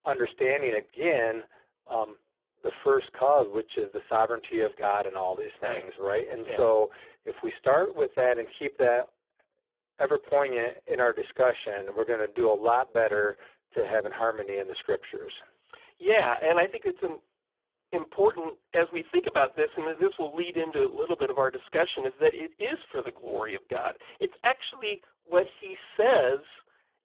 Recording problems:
phone-call audio; poor line

